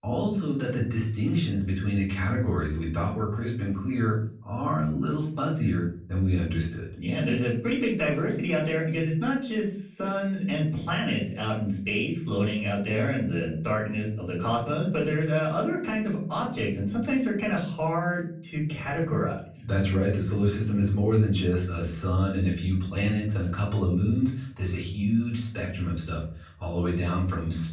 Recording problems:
off-mic speech; far
high frequencies cut off; severe; nothing above 4 kHz
room echo; slight; dies away in 0.5 s

